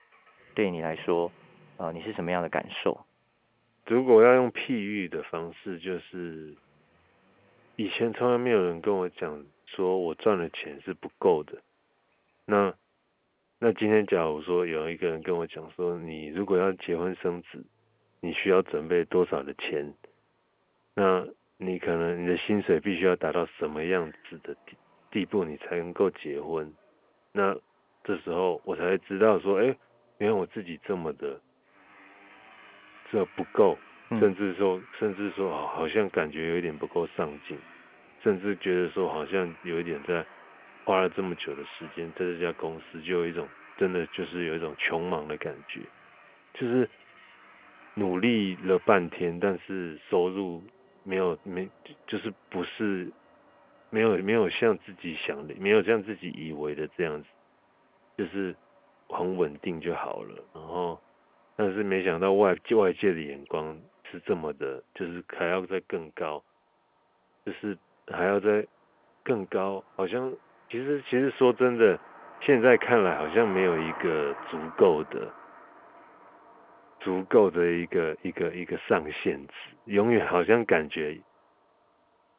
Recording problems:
phone-call audio
traffic noise; faint; throughout; 20 dB below the speech

